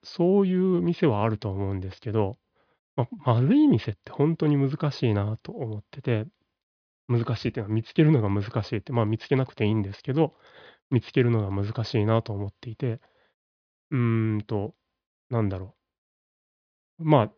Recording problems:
high frequencies cut off; noticeable; nothing above 5.5 kHz

